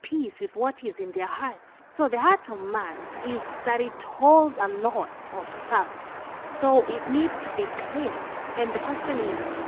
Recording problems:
phone-call audio; poor line
traffic noise; loud; throughout; 9 dB below the speech

